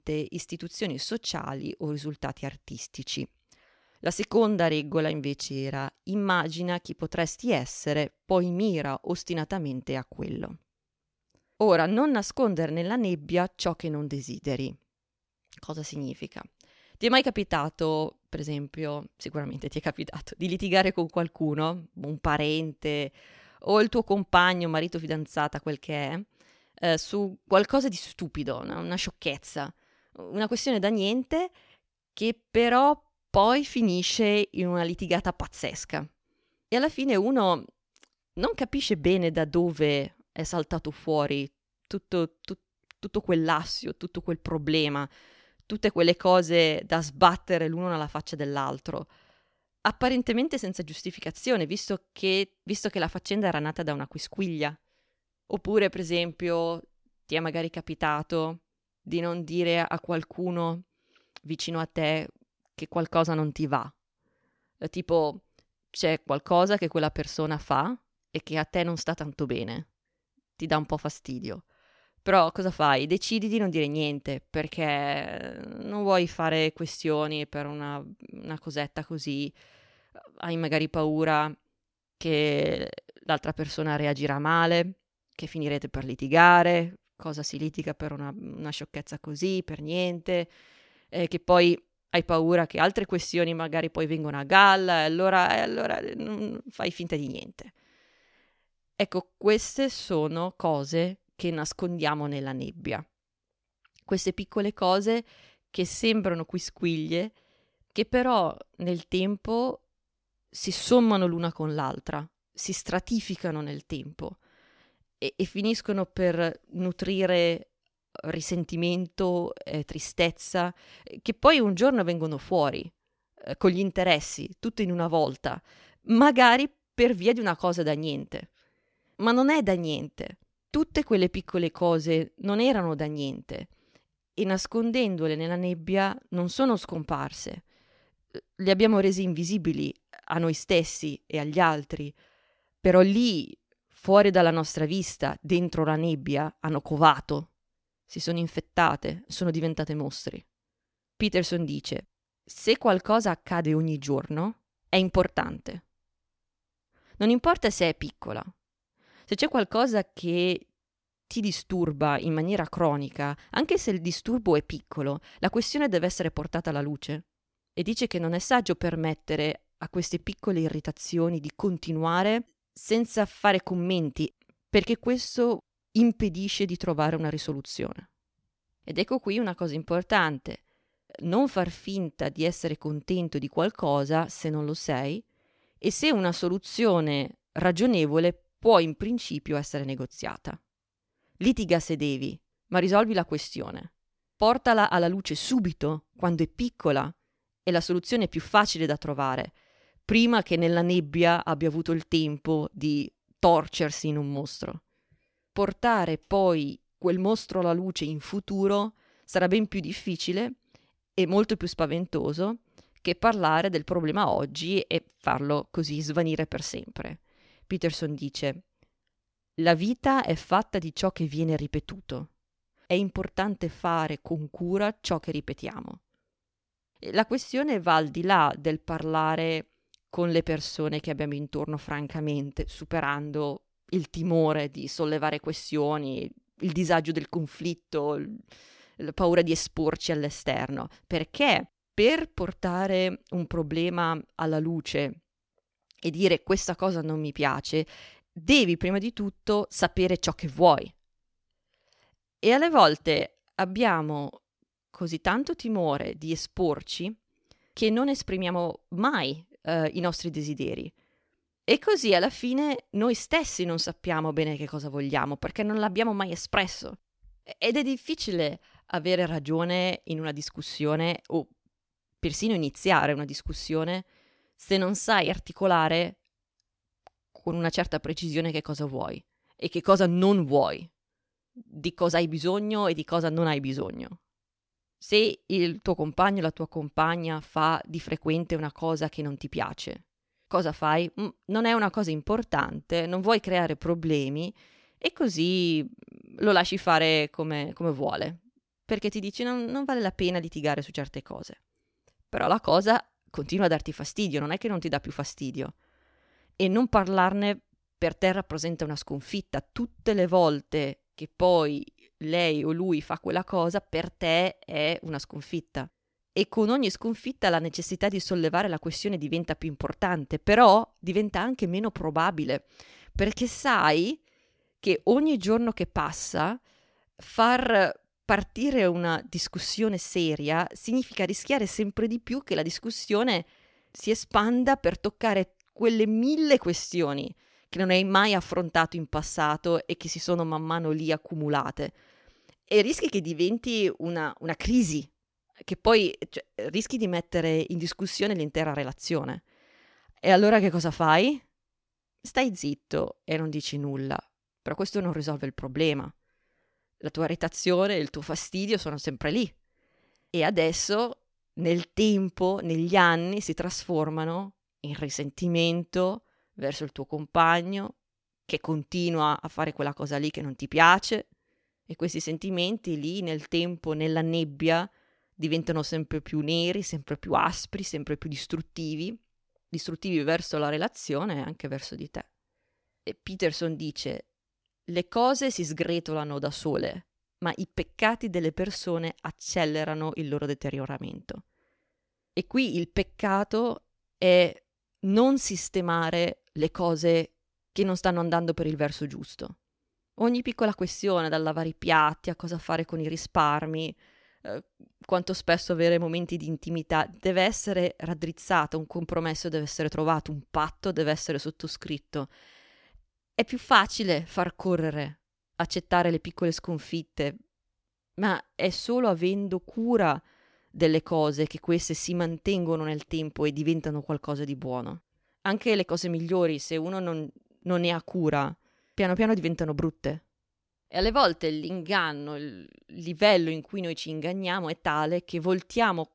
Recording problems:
high frequencies cut off; noticeable; nothing above 8 kHz

